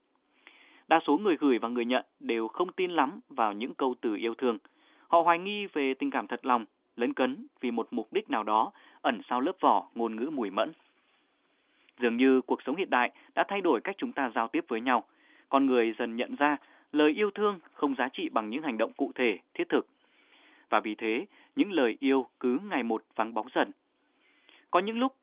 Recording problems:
phone-call audio; nothing above 3.5 kHz

